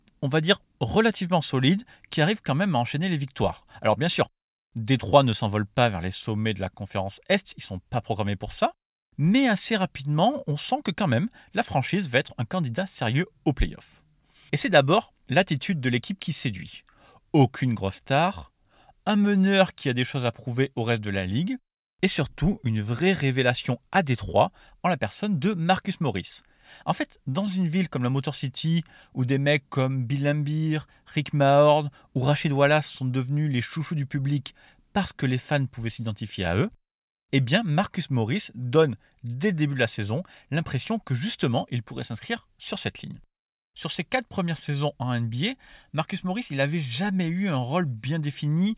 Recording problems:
high frequencies cut off; severe; nothing above 4 kHz

